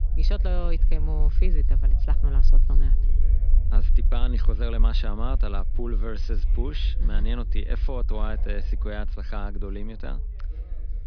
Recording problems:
high frequencies cut off; noticeable; nothing above 5.5 kHz
low rumble; noticeable; throughout; 10 dB below the speech
background chatter; faint; throughout; 2 voices, 20 dB below the speech

